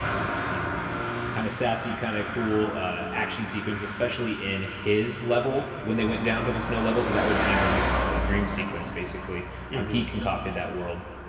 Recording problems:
high frequencies cut off; severe; nothing above 4 kHz
room echo; noticeable; dies away in 2.3 s
off-mic speech; somewhat distant
garbled, watery; slightly
traffic noise; loud; throughout; 3 dB below the speech

